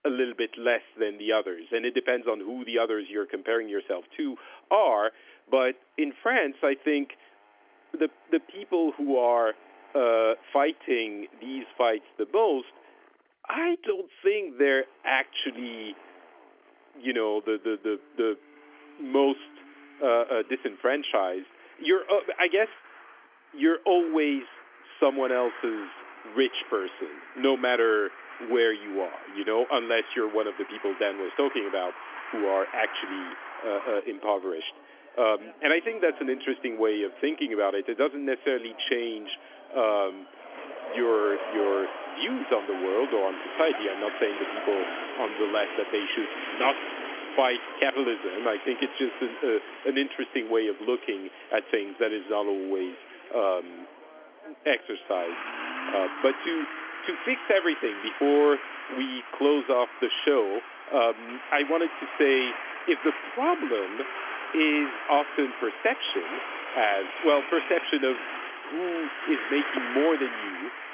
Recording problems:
phone-call audio; nothing above 3.5 kHz
traffic noise; loud; throughout; 10 dB below the speech

